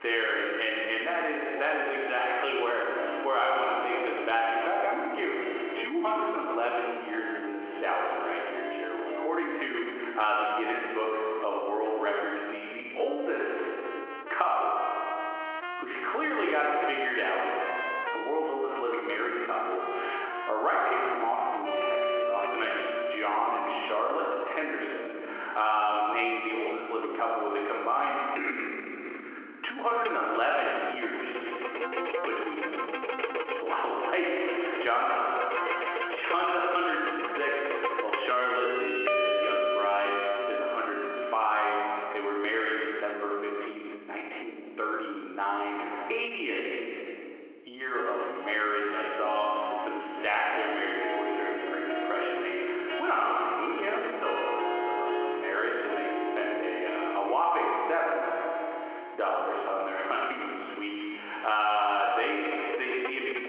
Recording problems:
off-mic speech; far
squashed, flat; heavily
room echo; noticeable; dies away in 1.3 s
phone-call audio
background music; loud; throughout; 5 dB below the speech

